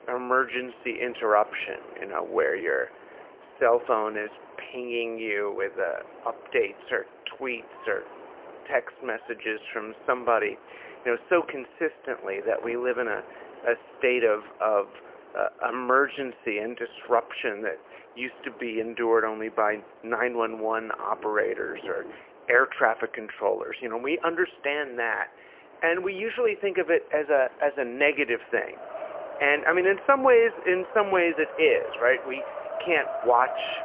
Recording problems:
phone-call audio; poor line; nothing above 3 kHz
wind in the background; noticeable; throughout; 15 dB below the speech

